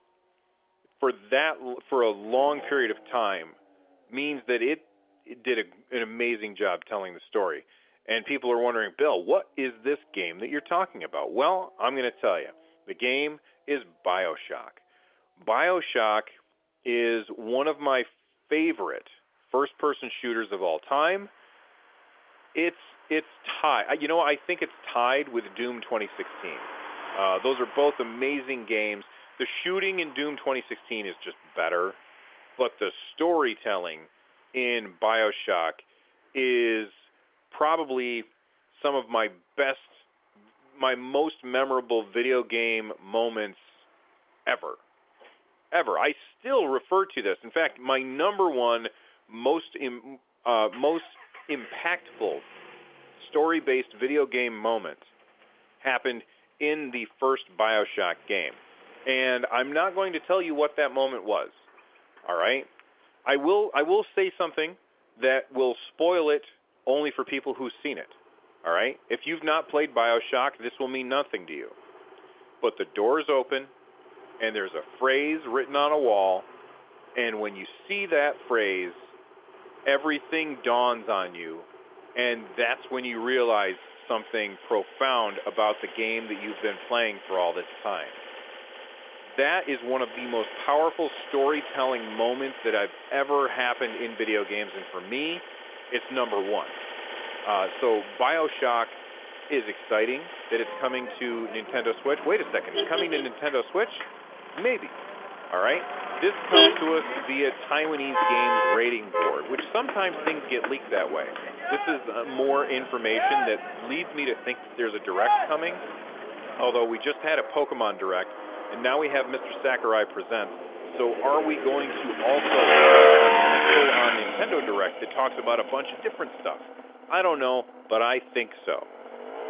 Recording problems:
phone-call audio; nothing above 3.5 kHz
traffic noise; loud; throughout; as loud as the speech

